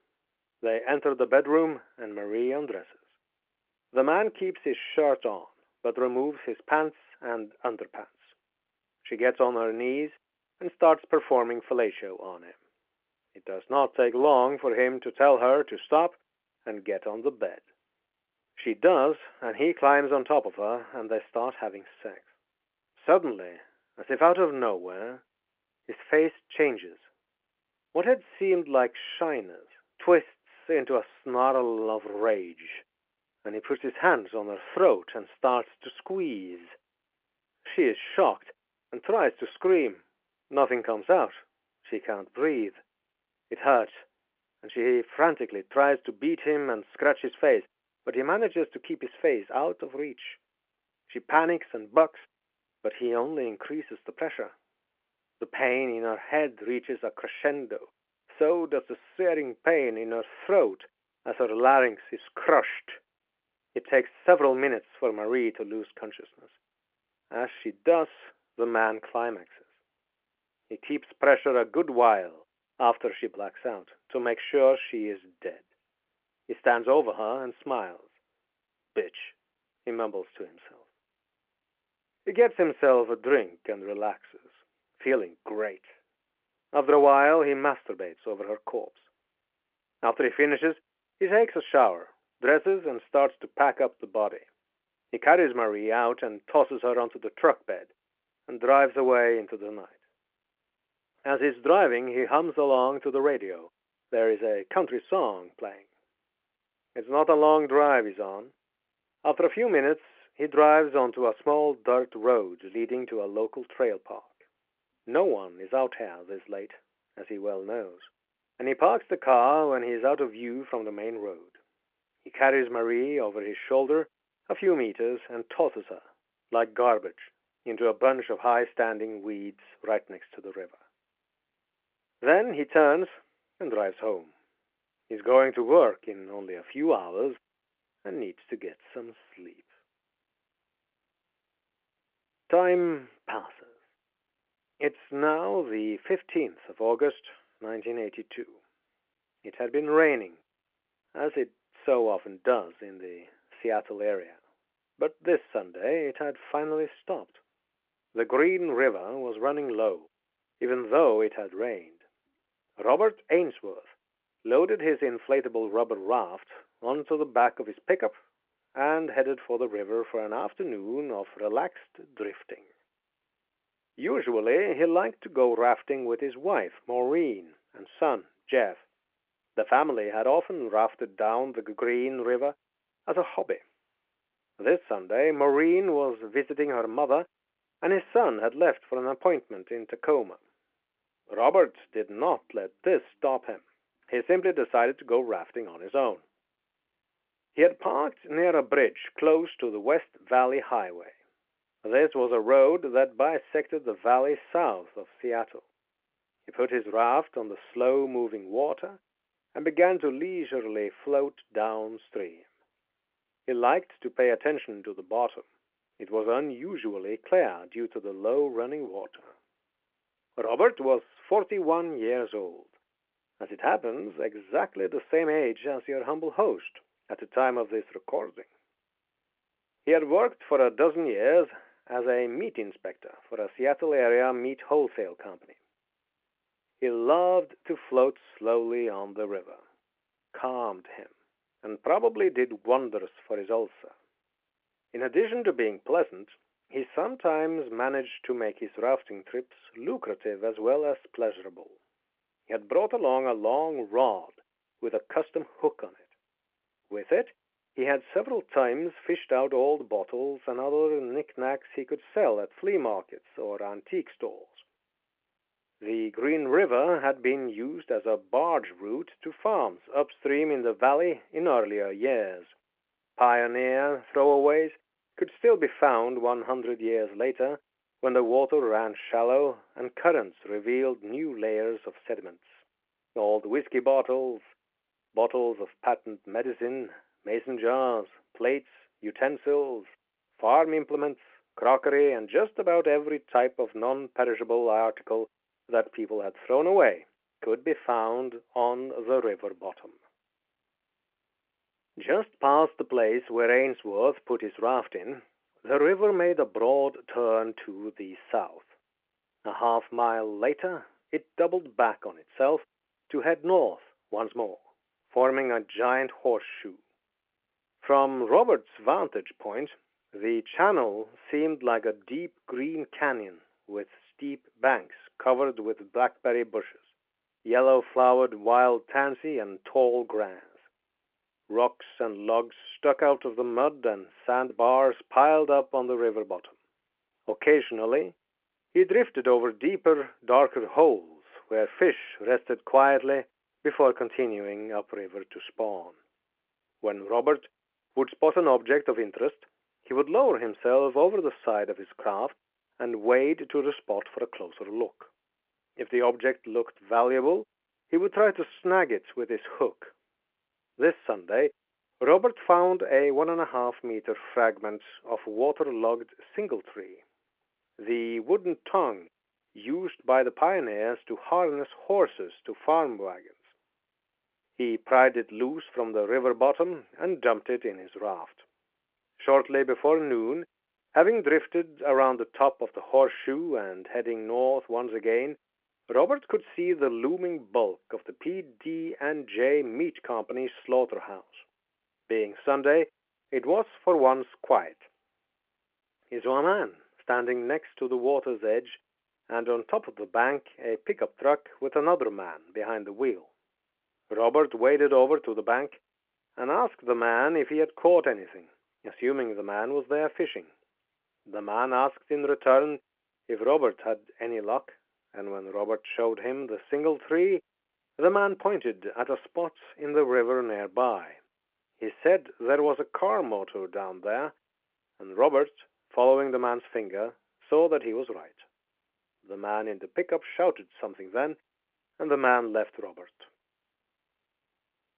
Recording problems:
phone-call audio

